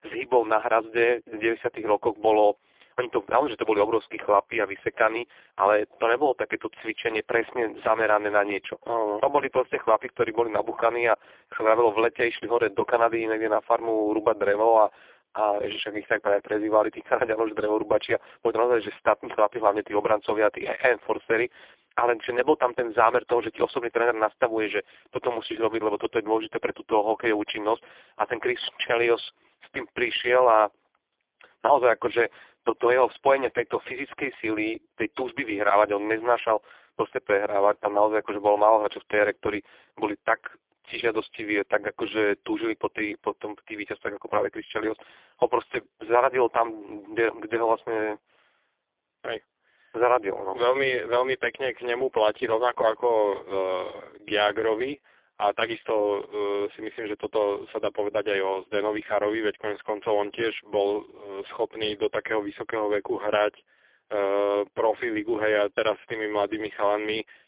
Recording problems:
phone-call audio; poor line; nothing above 3.5 kHz

